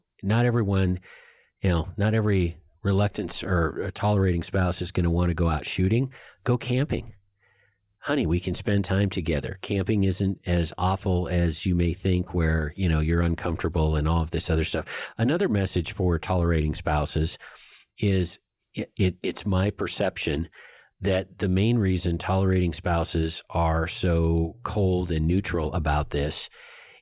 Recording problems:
high frequencies cut off; severe; nothing above 4 kHz

